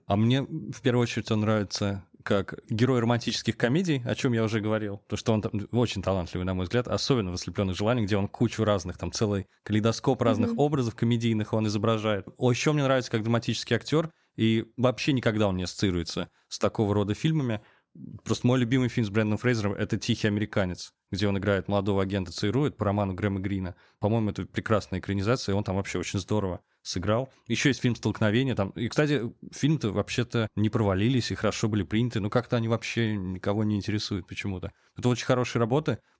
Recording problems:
high frequencies cut off; noticeable; nothing above 8 kHz

